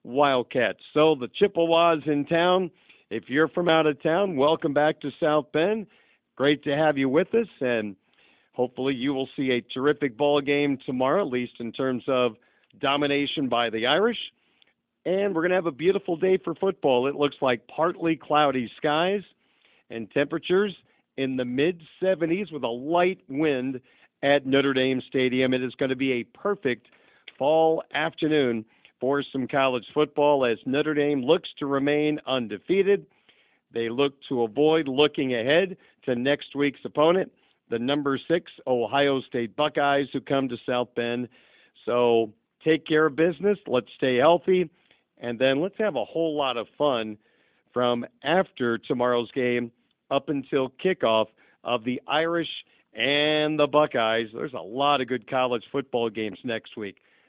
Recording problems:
phone-call audio; nothing above 3.5 kHz

